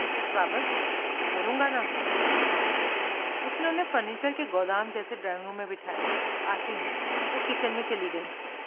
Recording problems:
phone-call audio; nothing above 3 kHz
traffic noise; very loud; throughout; 3 dB above the speech

